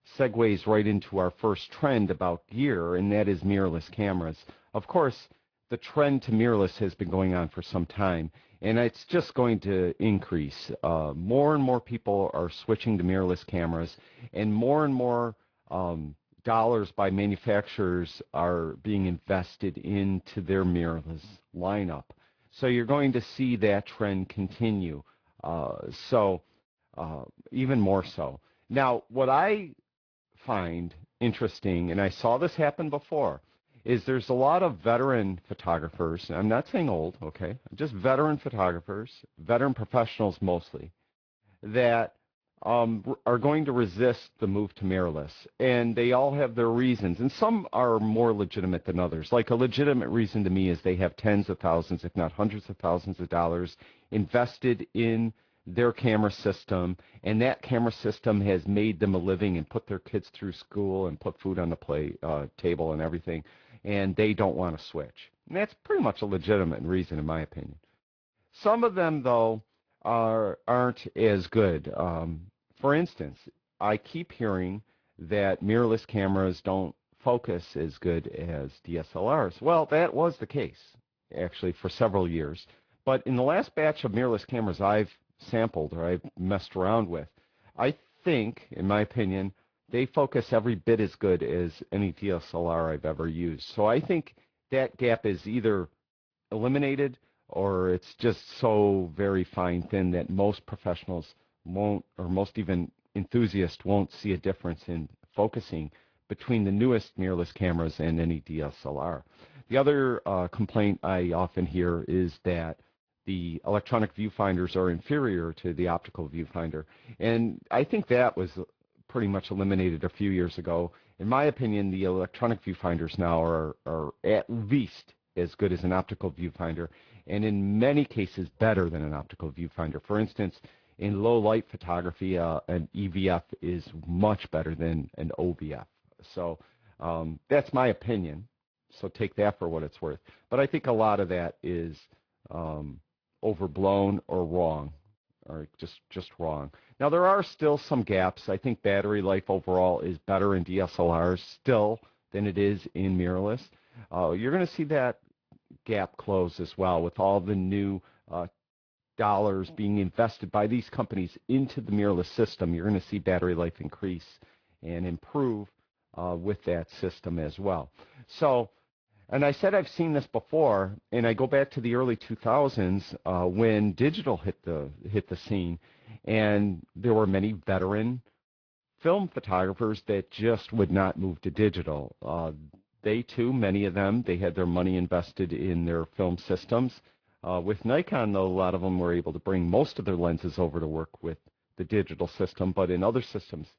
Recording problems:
high frequencies cut off; noticeable; nothing above 5.5 kHz
garbled, watery; slightly

